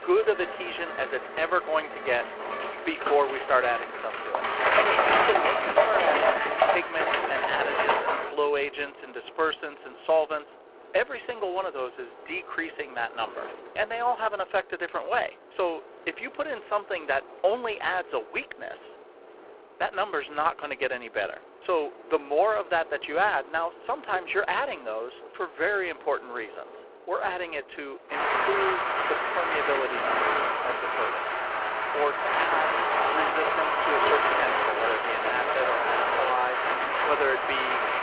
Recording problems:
phone-call audio; poor line
traffic noise; very loud; throughout; 3 dB above the speech

